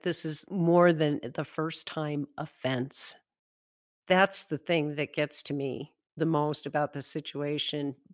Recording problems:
high frequencies cut off; severe; nothing above 4 kHz

